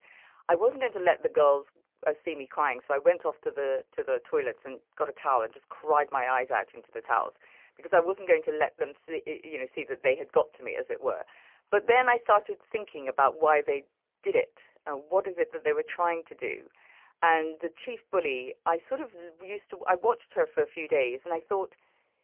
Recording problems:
phone-call audio; poor line; nothing above 3 kHz

